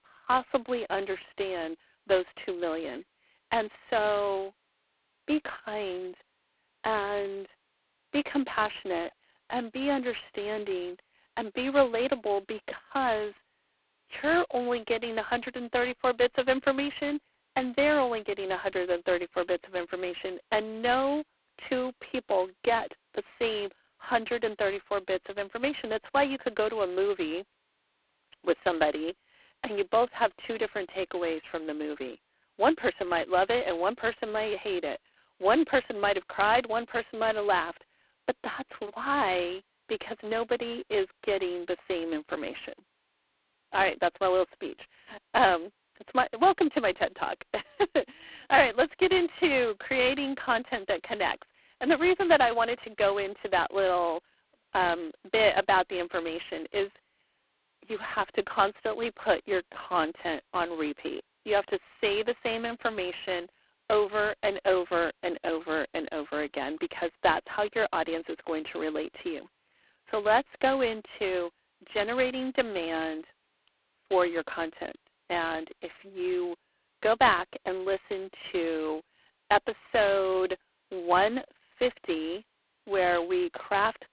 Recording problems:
phone-call audio; poor line; nothing above 4 kHz

